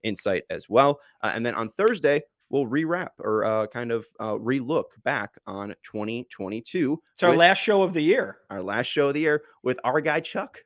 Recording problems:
high frequencies cut off; severe; nothing above 4 kHz

